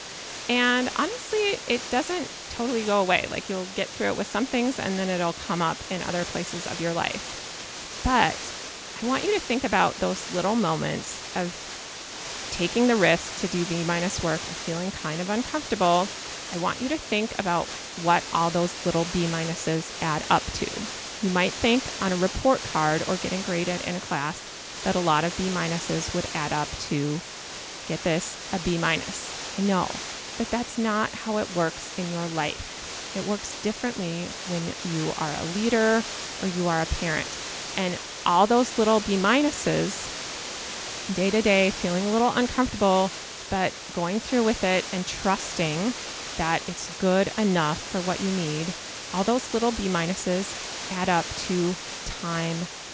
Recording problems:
high frequencies cut off; noticeable; nothing above 8 kHz
hiss; loud; throughout; 7 dB below the speech

